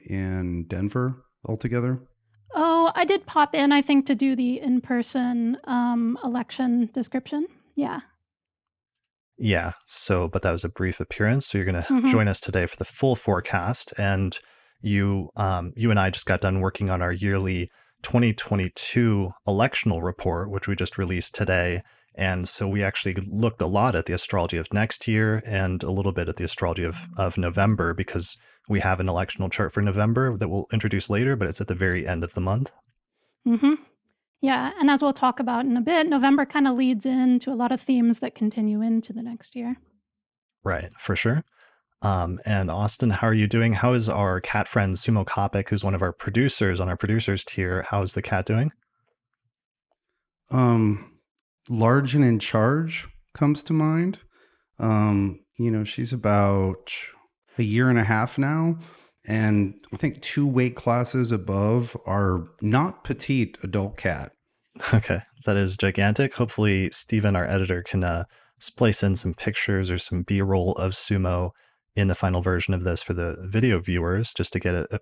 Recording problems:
high frequencies cut off; severe; nothing above 4 kHz

